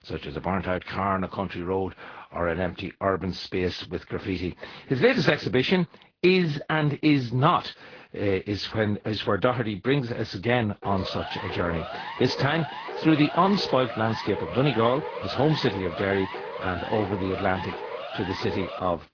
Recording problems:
high frequencies cut off; noticeable; nothing above 5.5 kHz
garbled, watery; slightly
siren; noticeable; from 11 s on; peak 8 dB below the speech

